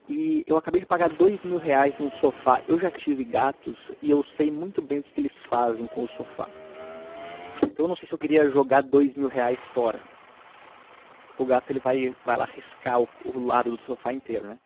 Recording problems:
phone-call audio; poor line; nothing above 3.5 kHz
traffic noise; noticeable; throughout; 15 dB below the speech

